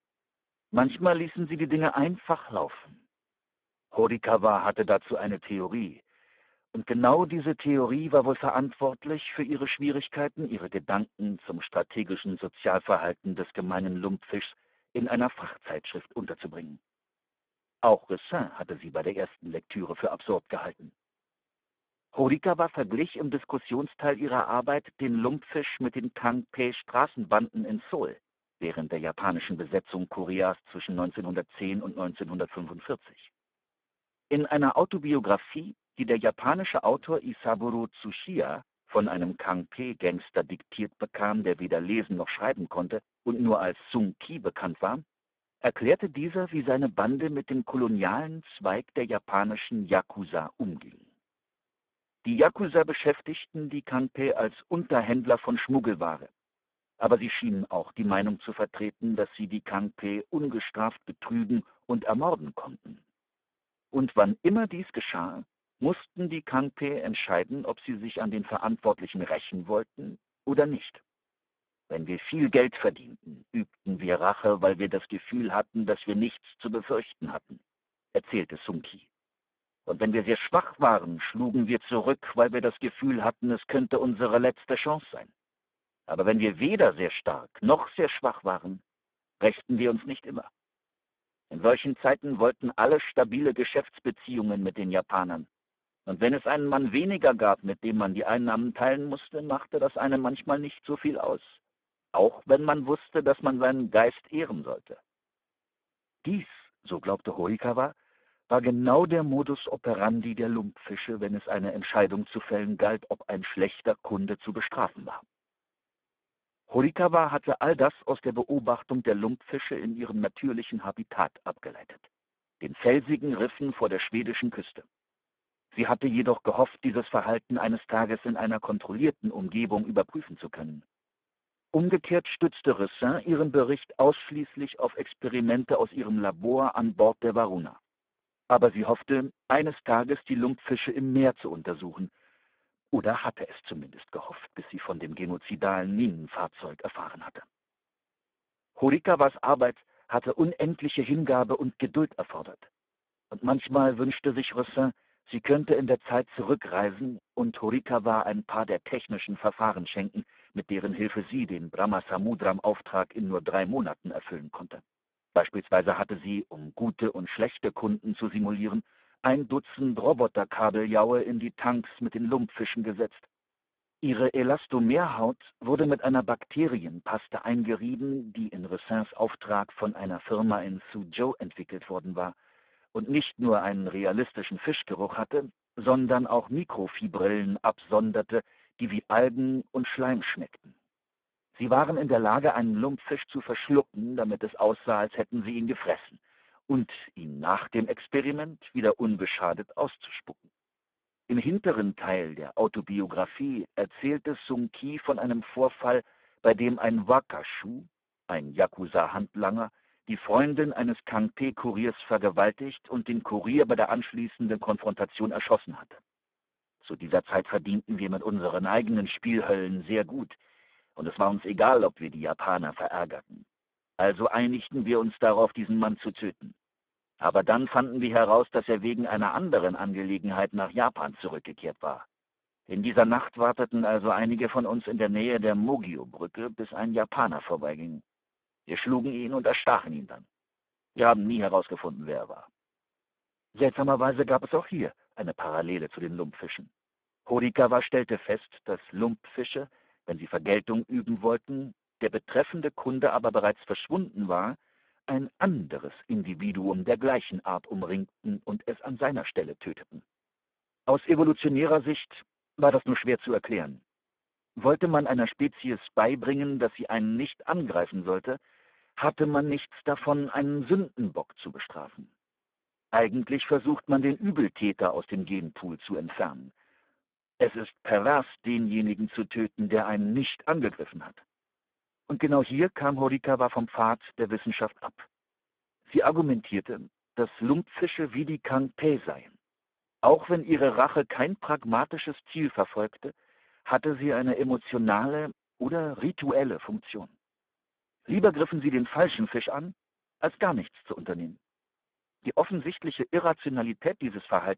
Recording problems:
phone-call audio; poor line

